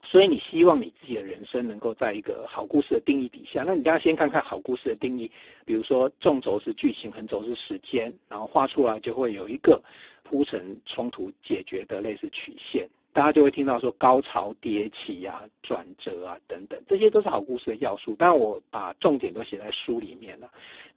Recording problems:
phone-call audio; poor line

